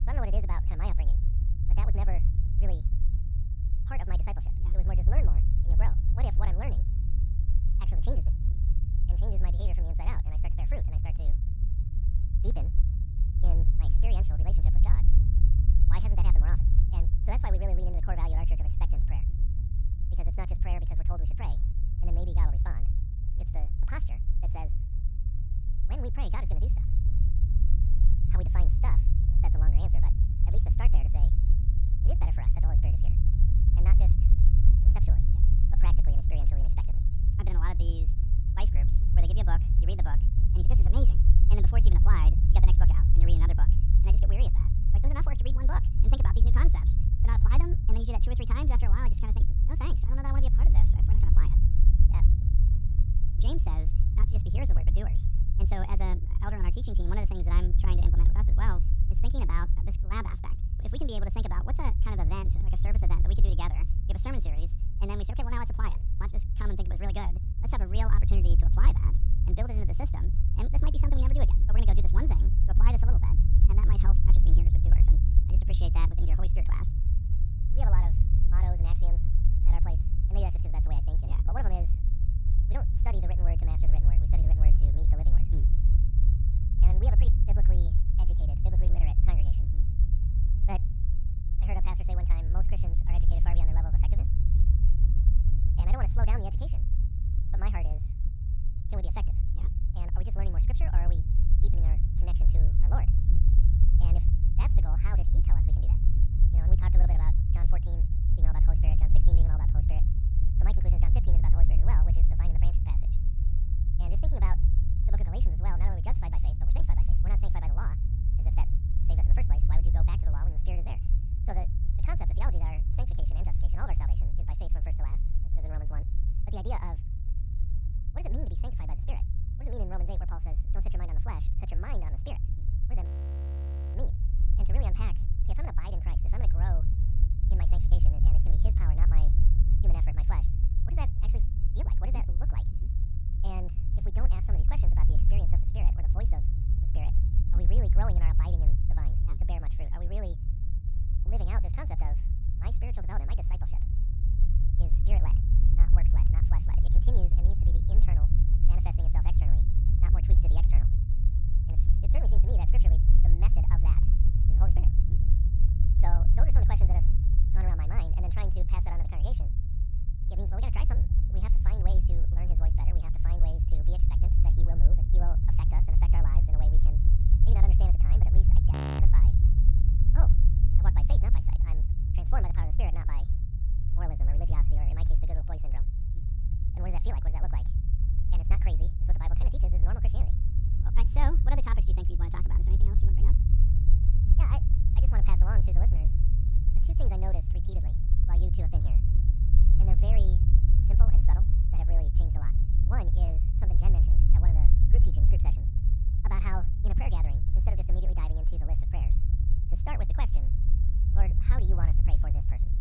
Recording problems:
high frequencies cut off; severe; nothing above 4 kHz
wrong speed and pitch; too fast and too high; 1.6 times normal speed
low rumble; loud; throughout; 3 dB below the speech
audio freezing; at 2:13 for 1 s and at 2:59

